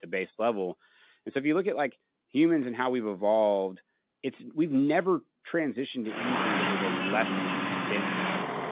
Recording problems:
phone-call audio; nothing above 3.5 kHz
traffic noise; loud; from 6.5 s on; as loud as the speech

